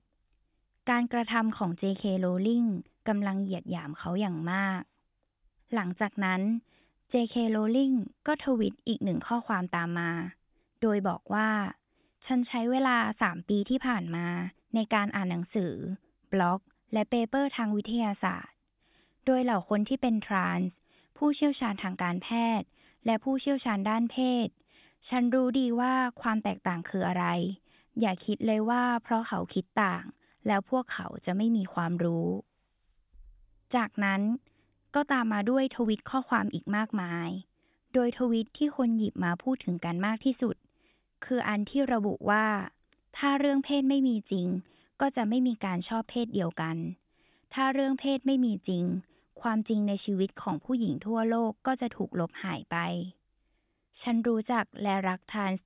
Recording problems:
high frequencies cut off; severe; nothing above 4 kHz

